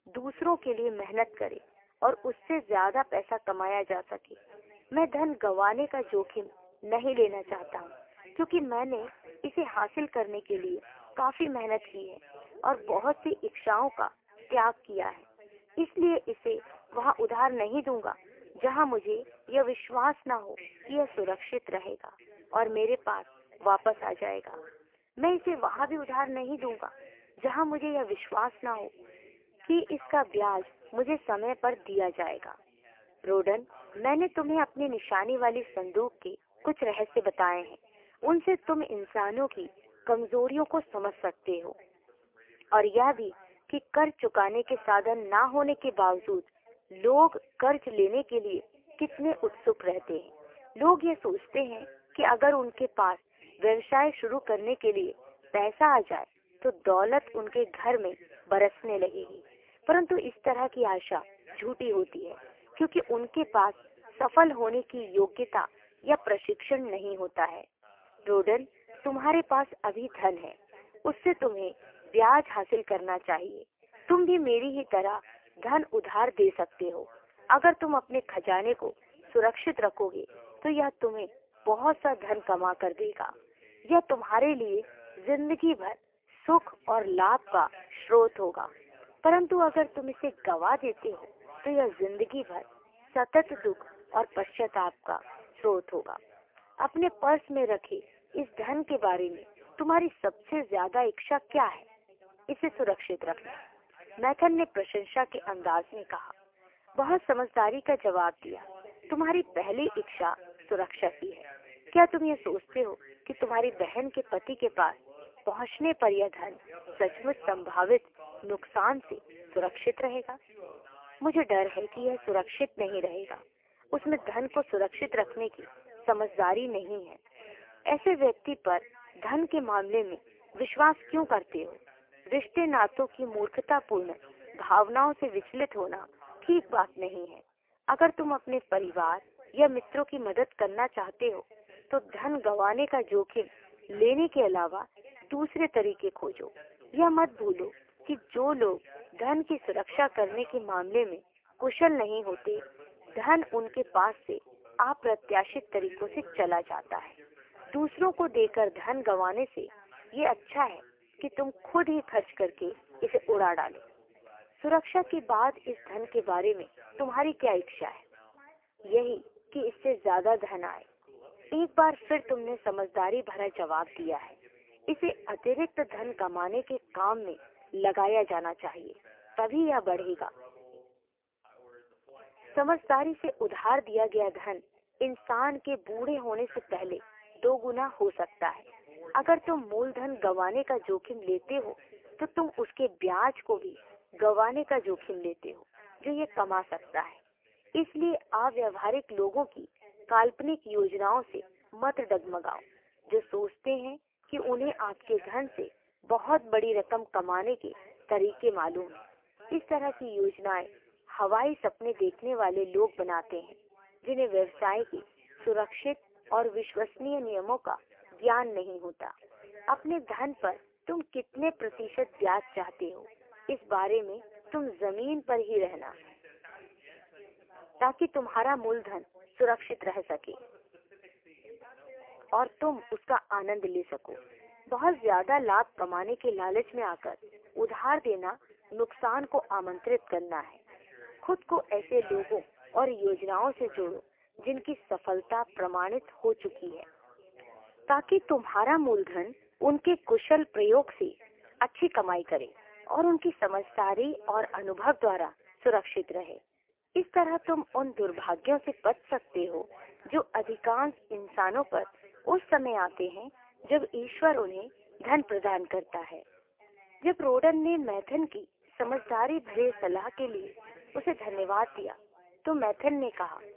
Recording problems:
phone-call audio; poor line; nothing above 3 kHz
background chatter; faint; throughout; 2 voices, 25 dB below the speech

